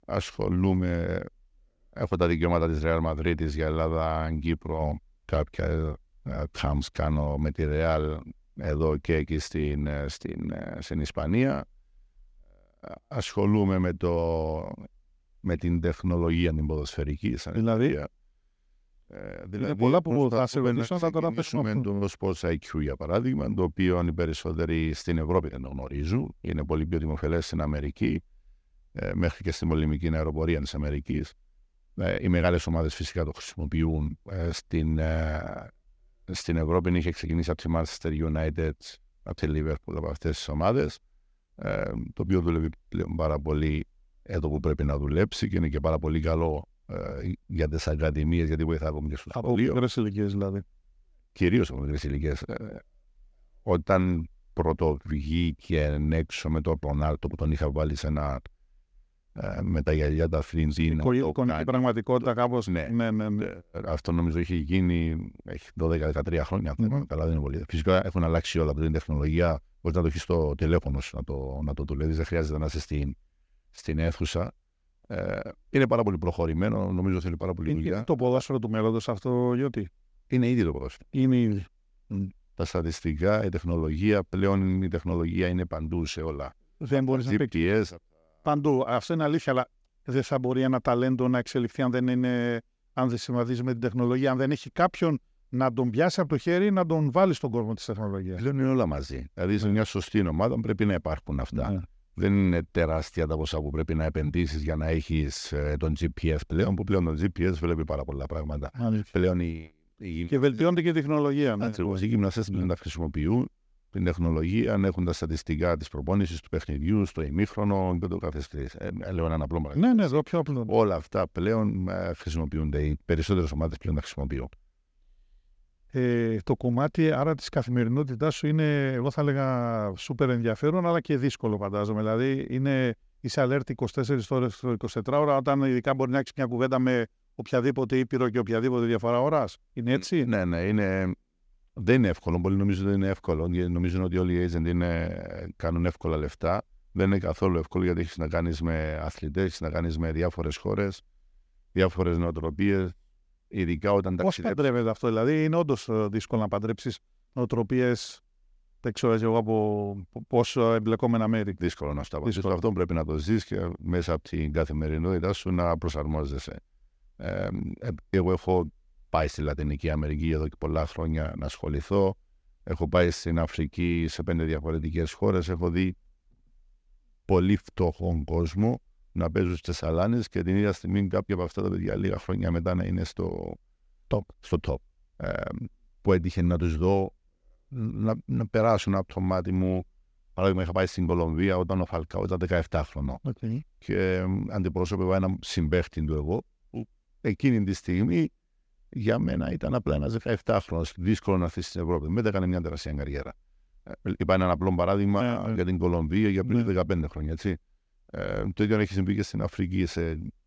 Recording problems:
high frequencies cut off; noticeable; nothing above 8 kHz

